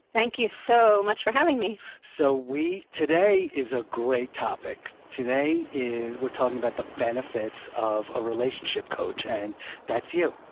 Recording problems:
phone-call audio; poor line
wind in the background; faint; throughout; 20 dB below the speech

